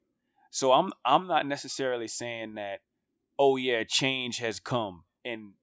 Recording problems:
high frequencies cut off; noticeable; nothing above 8 kHz

